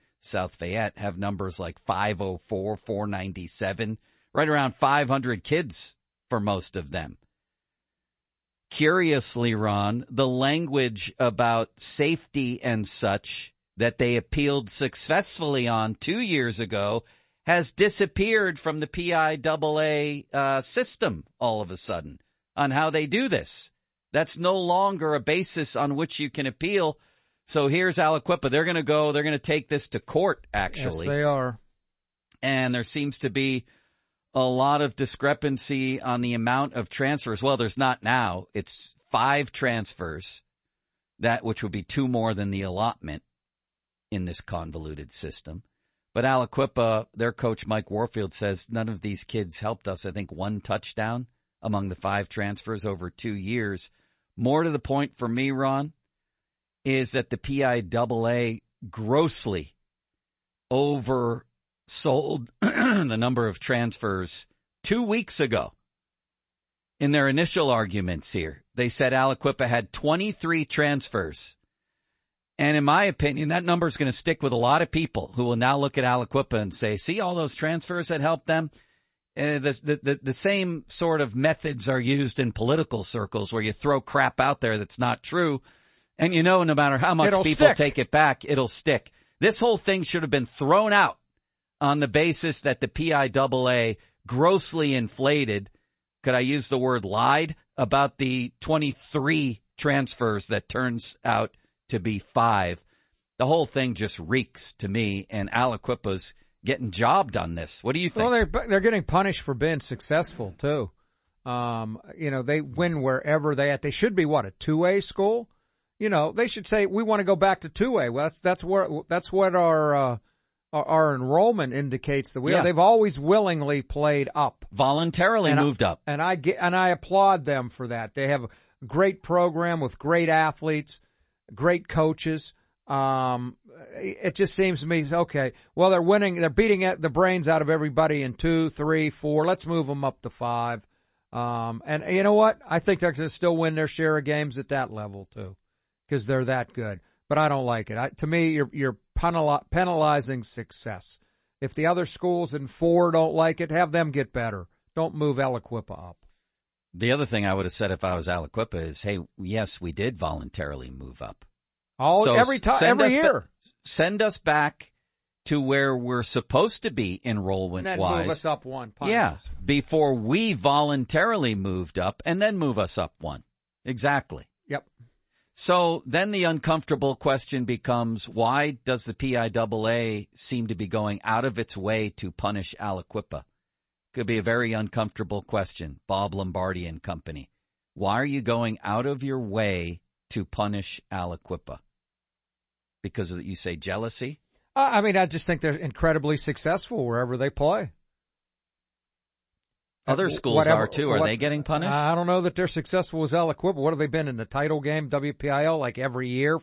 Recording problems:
high frequencies cut off; severe; nothing above 4 kHz
garbled, watery; slightly

